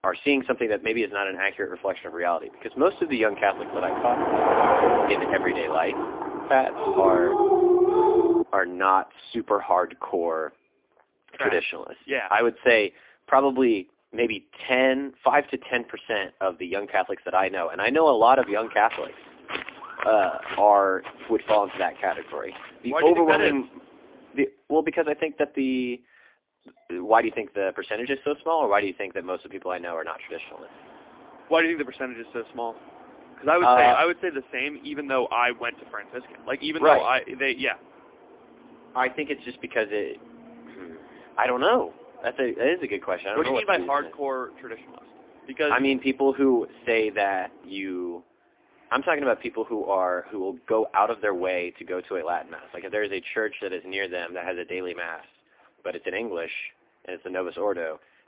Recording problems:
phone-call audio; poor line; nothing above 3.5 kHz
traffic noise; loud; throughout; 2 dB below the speech
dog barking; loud; from 7 to 8.5 s; peak 5 dB above the speech
footsteps; noticeable; from 18 to 23 s; peak 9 dB below the speech

